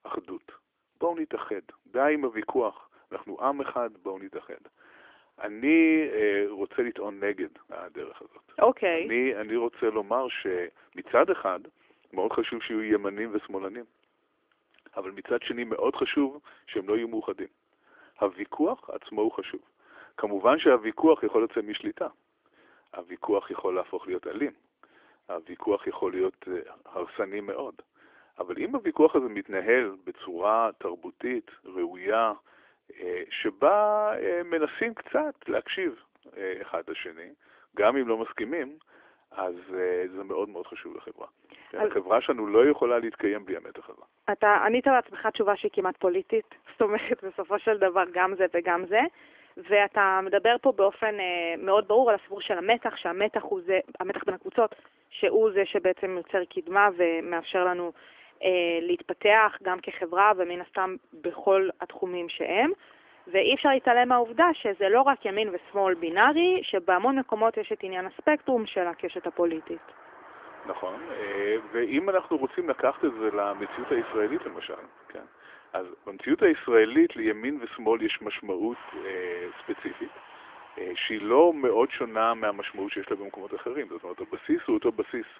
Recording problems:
phone-call audio; nothing above 3.5 kHz
traffic noise; faint; throughout; 20 dB below the speech

